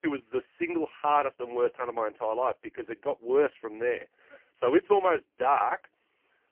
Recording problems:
phone-call audio; poor line; nothing above 3 kHz

